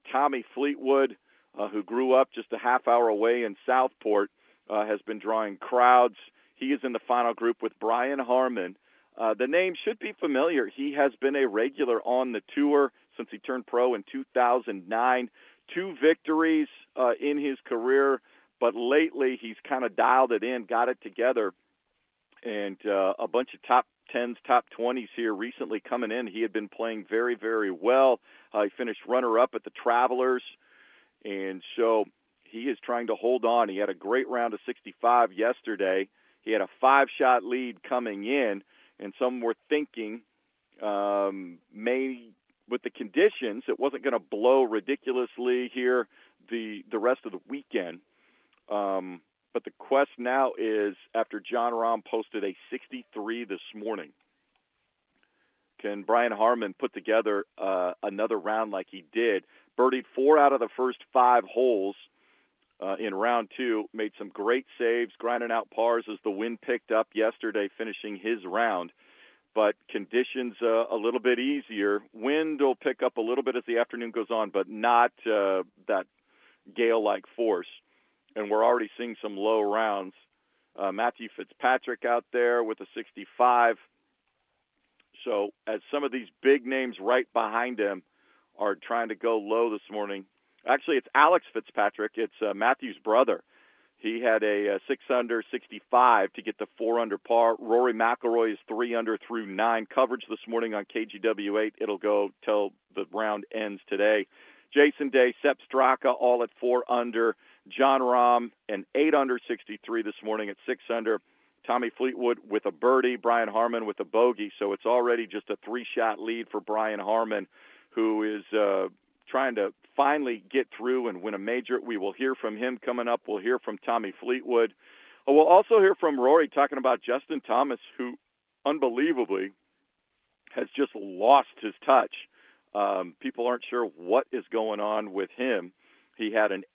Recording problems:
phone-call audio; nothing above 3.5 kHz

